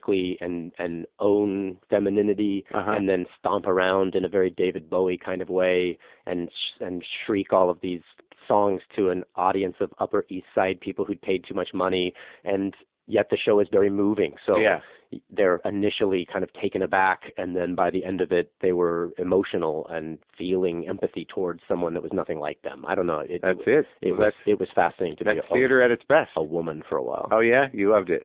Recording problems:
phone-call audio; poor line; nothing above 3.5 kHz

